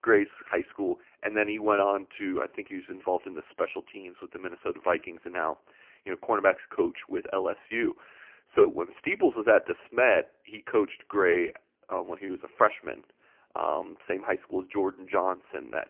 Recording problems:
phone-call audio; poor line

